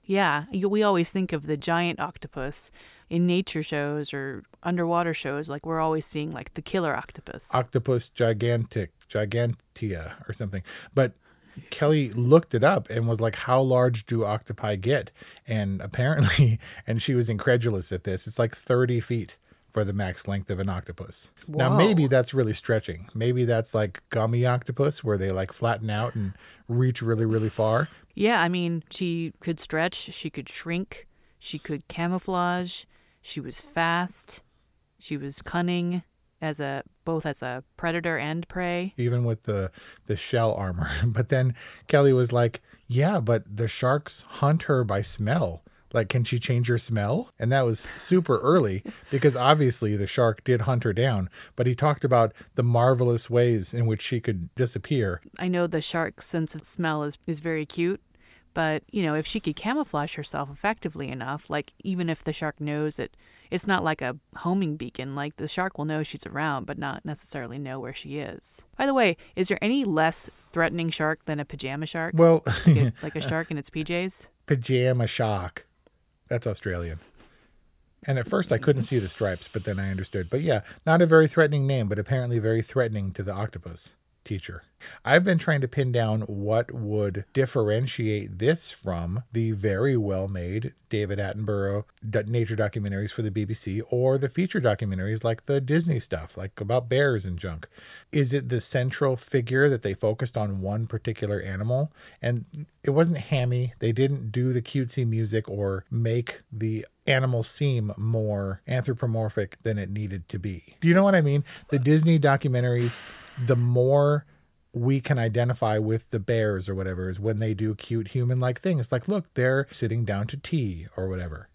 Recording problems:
high frequencies cut off; severe; nothing above 4 kHz

